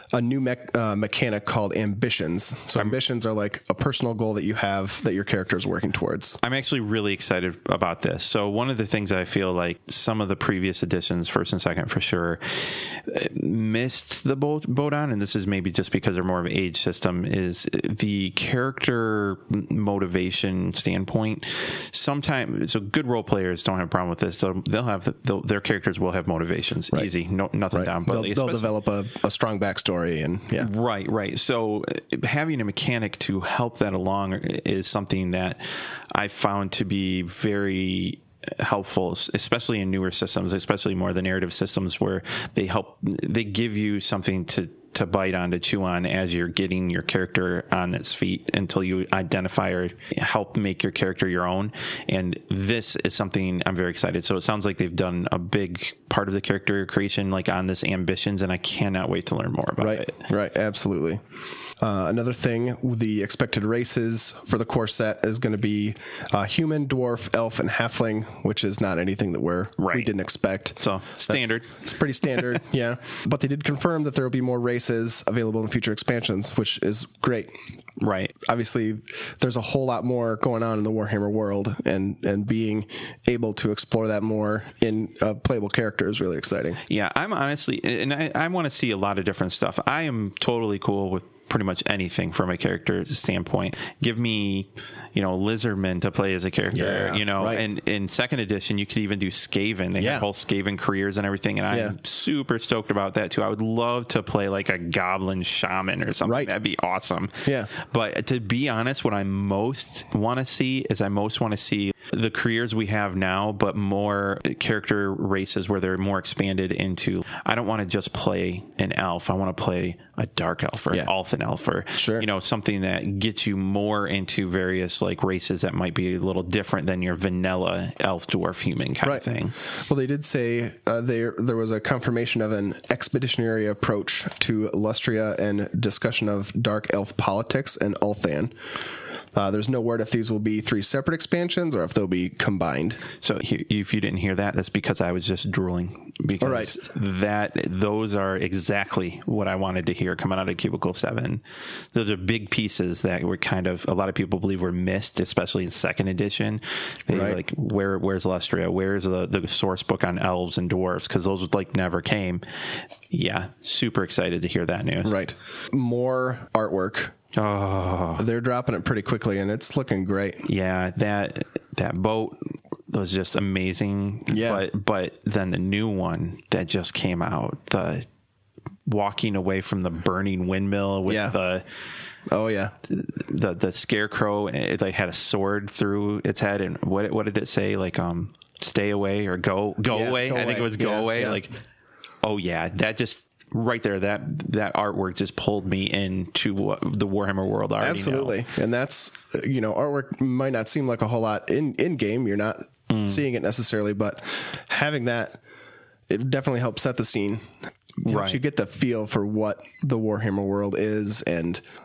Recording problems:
high frequencies cut off; severe; nothing above 4 kHz
squashed, flat; heavily

